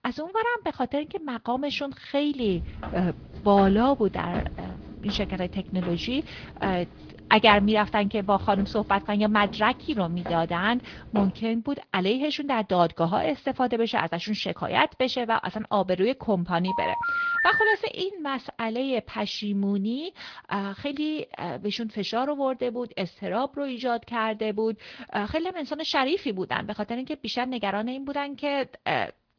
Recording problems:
high frequencies cut off; noticeable; nothing above 5.5 kHz
garbled, watery; slightly
footsteps; noticeable; from 2.5 to 11 s; peak 7 dB below the speech
phone ringing; loud; from 17 to 18 s; peak 5 dB above the speech

